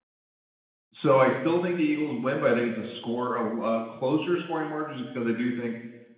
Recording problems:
room echo; noticeable; dies away in 1 s
phone-call audio; nothing above 3.5 kHz
off-mic speech; somewhat distant

